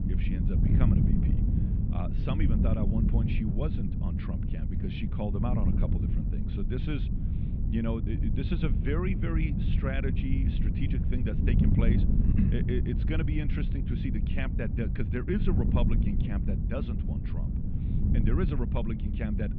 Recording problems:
muffled; very; fading above 3.5 kHz
high frequencies cut off; slight; nothing above 8 kHz
wind noise on the microphone; heavy; 2 dB below the speech

